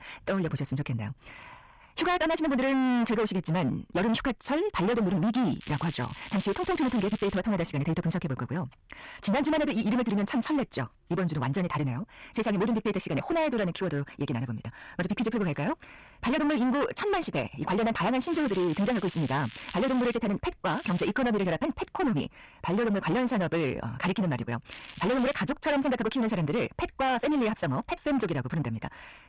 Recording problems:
distortion; heavy; 20% of the sound clipped
high frequencies cut off; severe; nothing above 4 kHz
wrong speed, natural pitch; too fast; 1.6 times normal speed
crackling; noticeable; 4 times, first at 5.5 s; 15 dB below the speech

